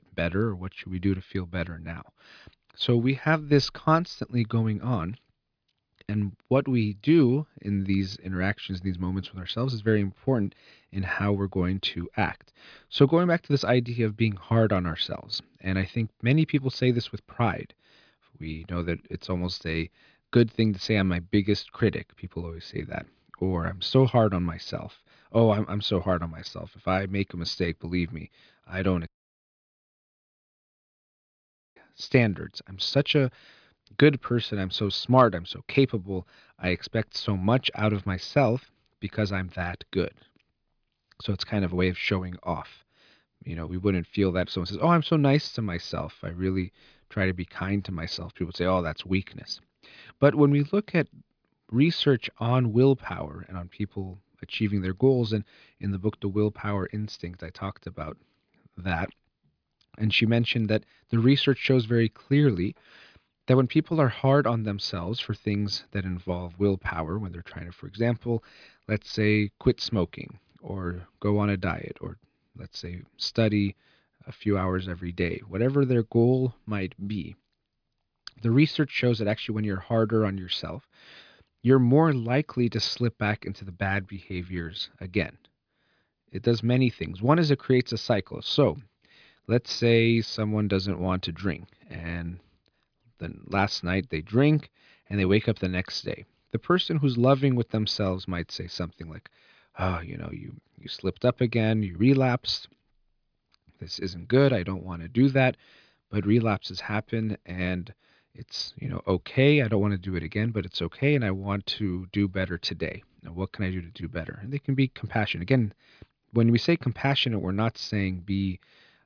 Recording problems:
high frequencies cut off; noticeable; nothing above 5.5 kHz
audio cutting out; at 29 s for 2.5 s

